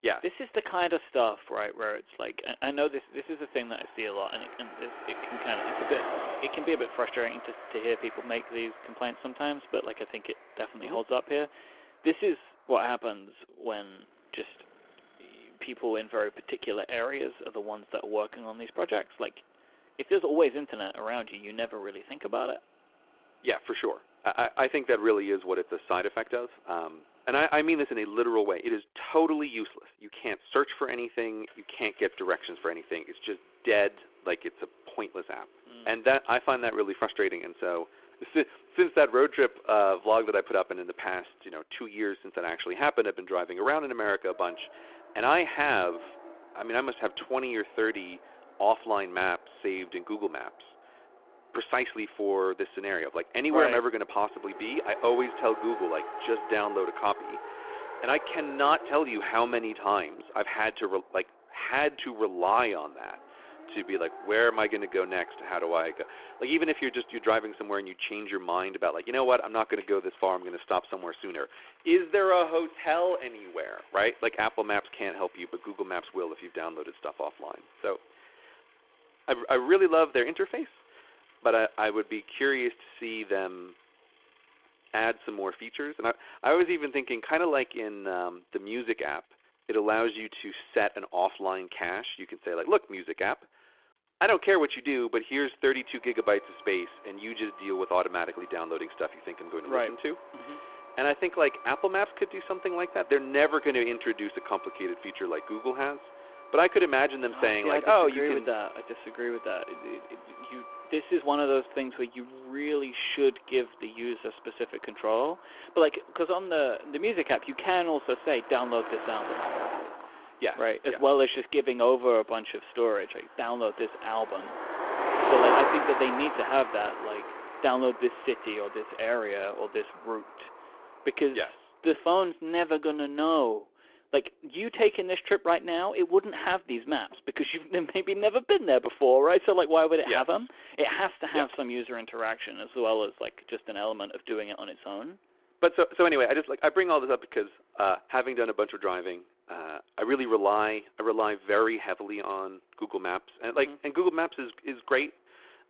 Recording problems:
phone-call audio
traffic noise; loud; throughout; 9 dB below the speech

